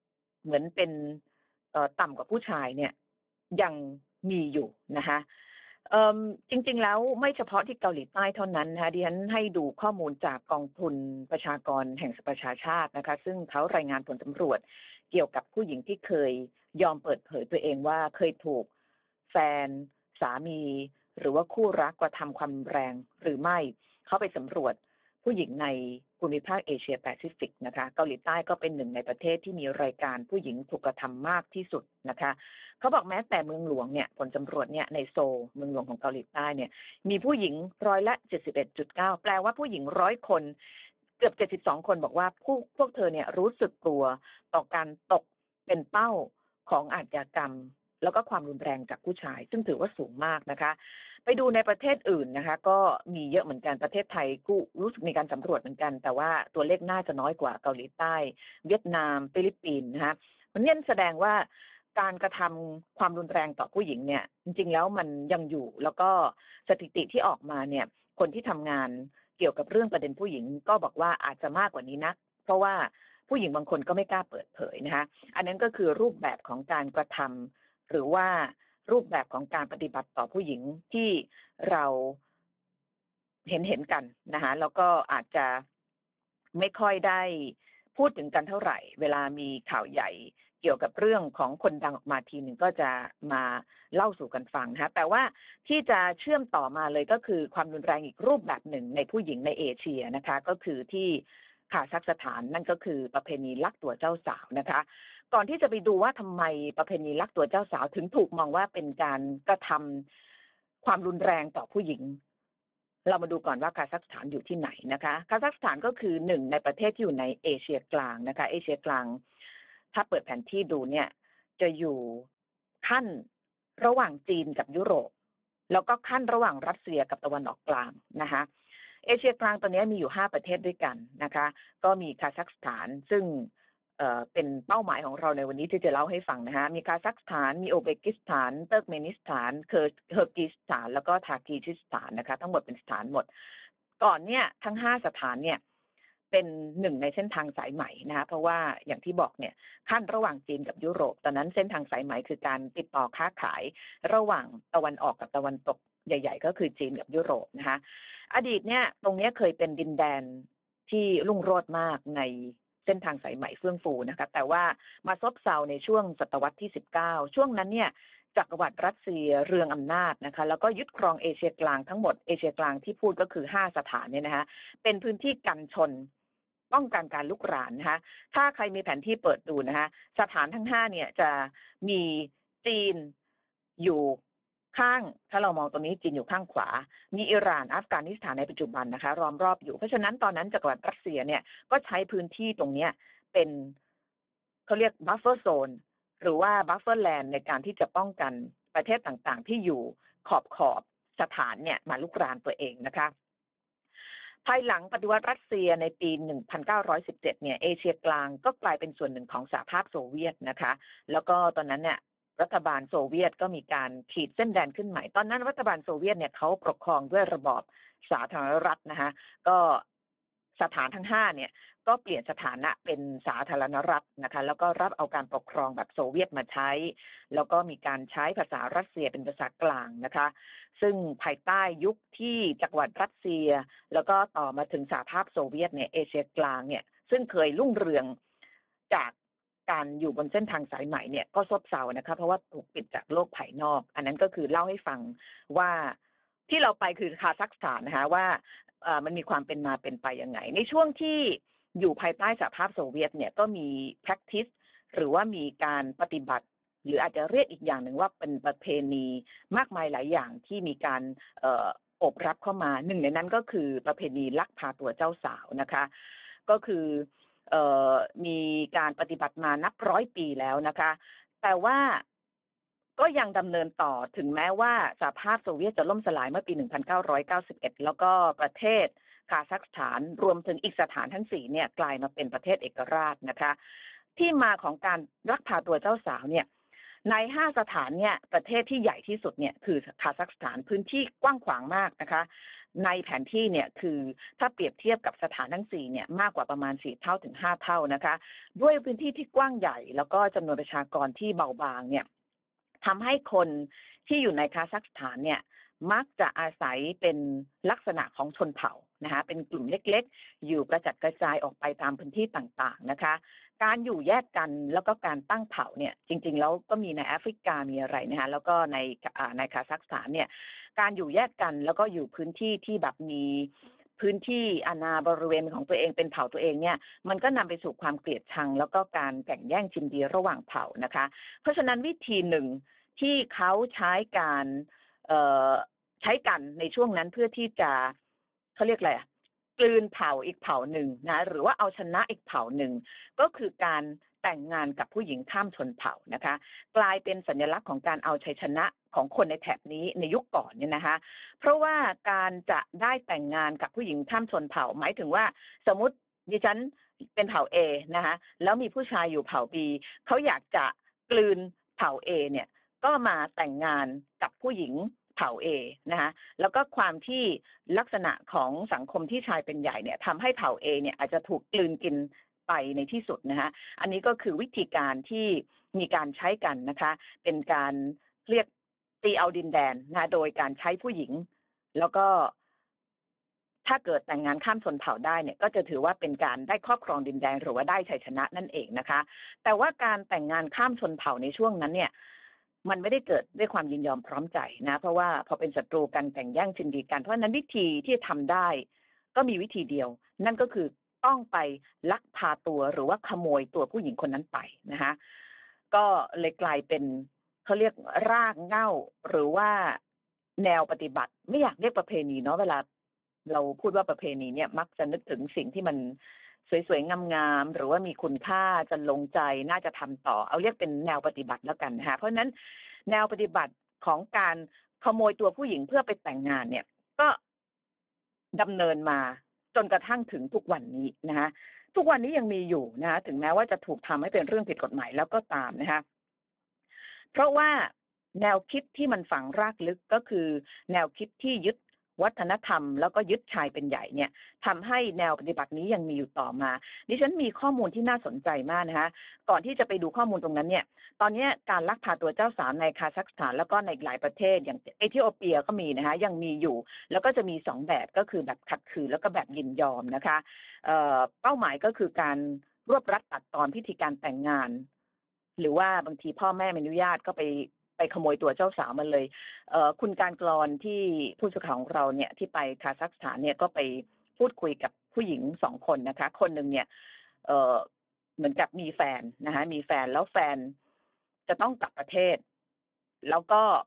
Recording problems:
phone-call audio

